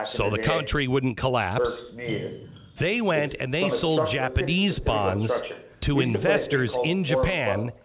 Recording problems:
high frequencies cut off; severe; nothing above 4 kHz
voice in the background; loud; throughout; 4 dB below the speech
rain or running water; noticeable; throughout; 20 dB below the speech

